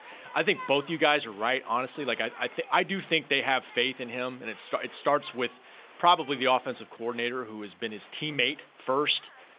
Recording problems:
phone-call audio; nothing above 3.5 kHz
crowd noise; faint; throughout; 20 dB below the speech

